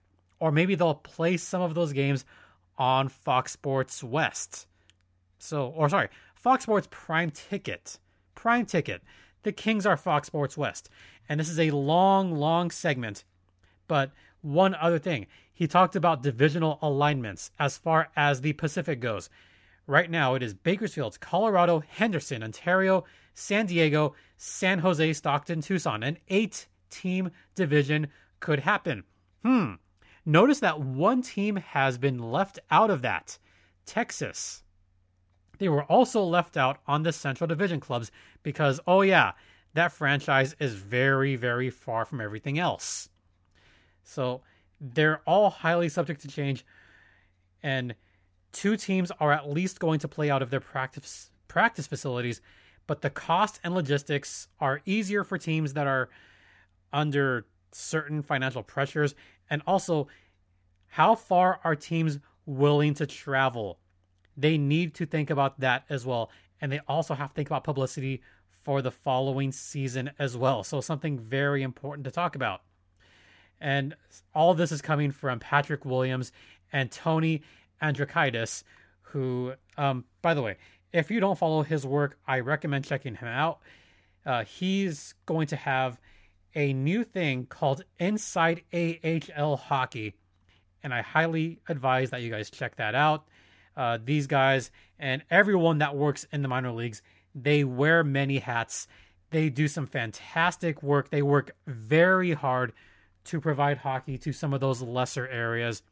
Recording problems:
high frequencies cut off; noticeable; nothing above 8 kHz

